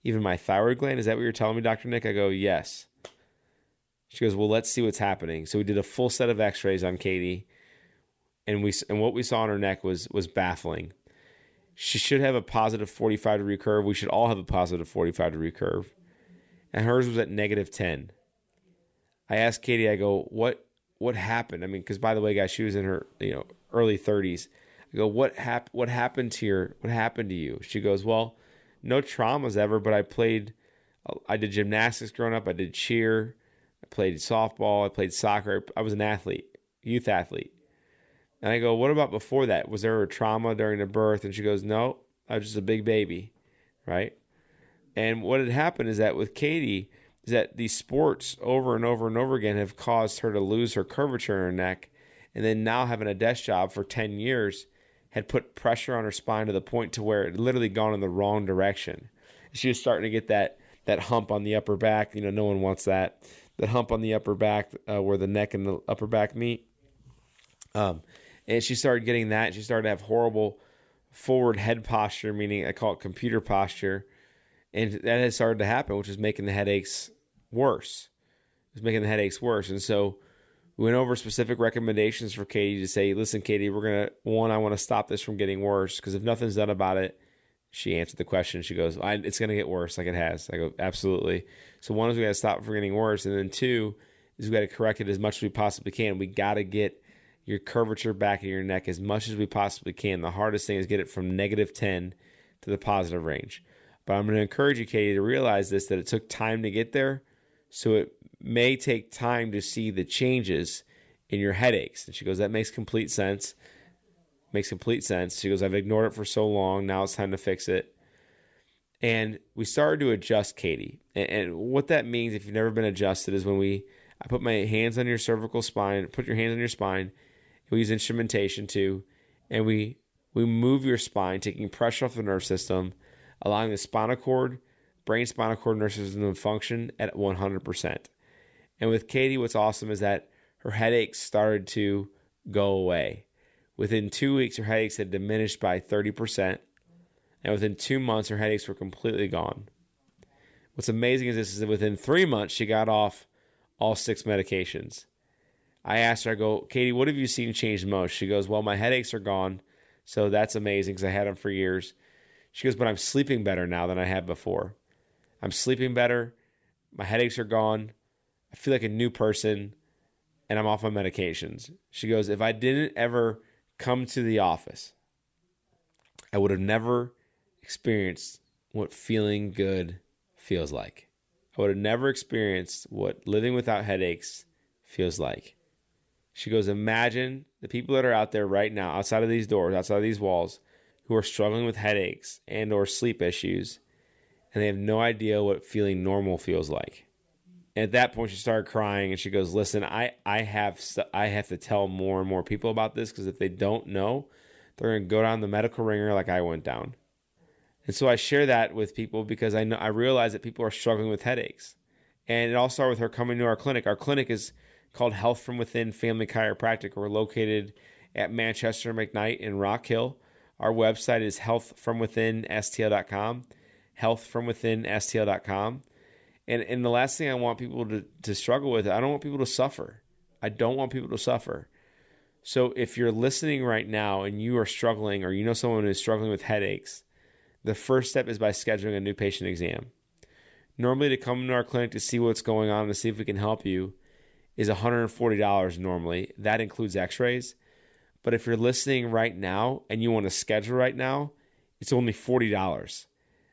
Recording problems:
high frequencies cut off; noticeable; nothing above 8 kHz

